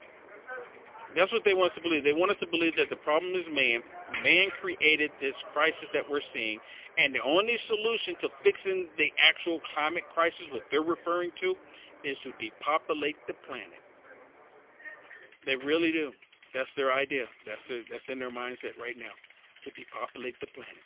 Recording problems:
phone-call audio; poor line; nothing above 3.5 kHz
traffic noise; faint; throughout; 20 dB below the speech

